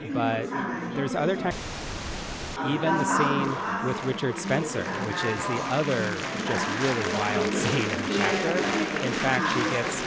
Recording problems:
echo of what is said; strong; from 8 s on; 470 ms later, 10 dB below the speech
high frequencies cut off; noticeable; nothing above 8 kHz
murmuring crowd; very loud; throughout; 2 dB above the speech
audio cutting out; at 1.5 s for 1 s

